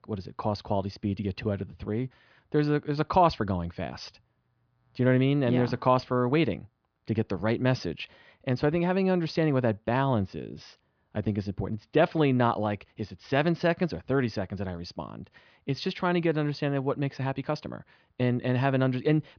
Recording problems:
high frequencies cut off; noticeable; nothing above 5.5 kHz

